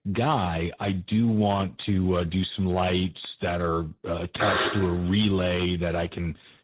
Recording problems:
high frequencies cut off; severe; nothing above 3.5 kHz
garbled, watery; slightly
alarm; loud; at 4.5 s; peak 1 dB above the speech

